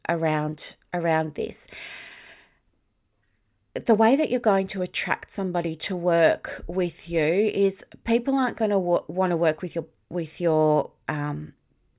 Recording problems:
high frequencies cut off; severe; nothing above 4 kHz

